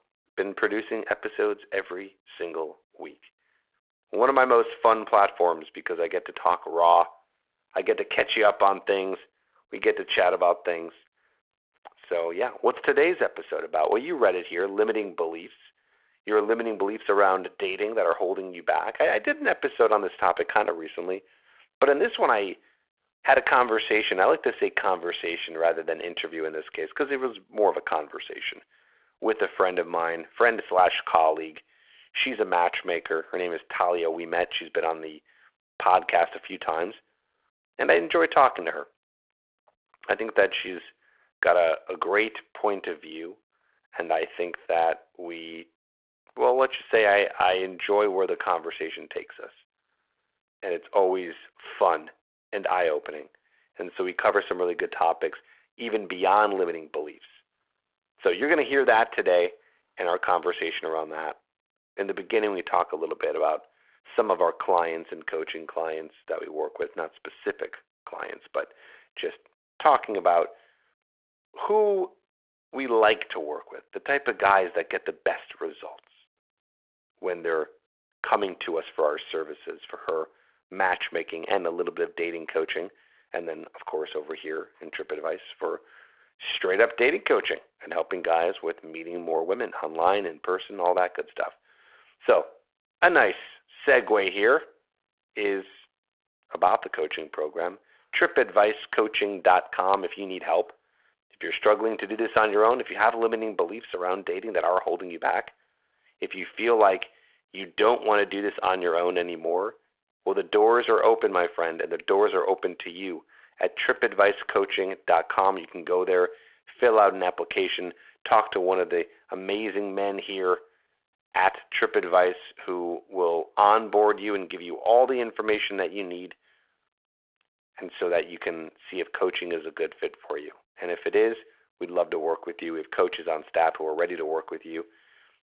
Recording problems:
phone-call audio

